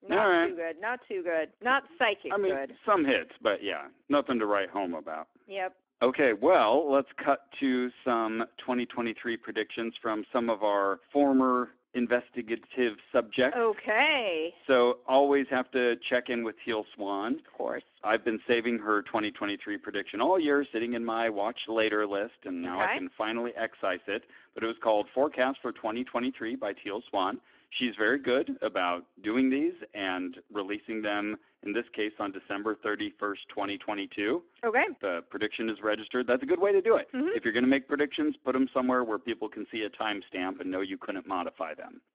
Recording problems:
phone-call audio; nothing above 3.5 kHz

